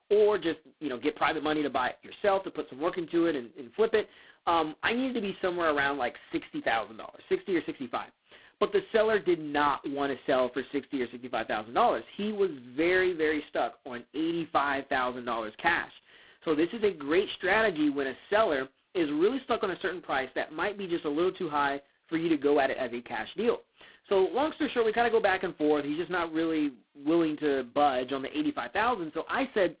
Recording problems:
phone-call audio; poor line; nothing above 4 kHz

